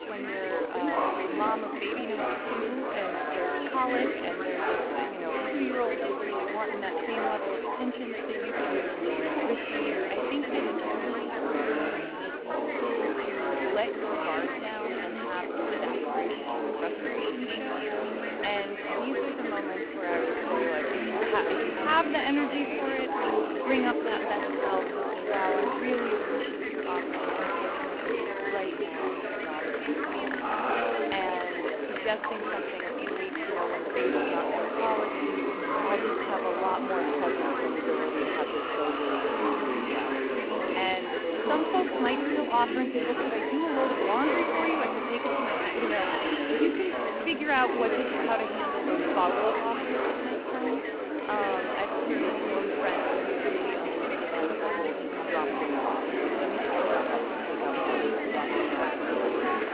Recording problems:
phone-call audio; poor line; nothing above 4 kHz
murmuring crowd; very loud; throughout; 4 dB above the speech
traffic noise; noticeable; throughout; 20 dB below the speech

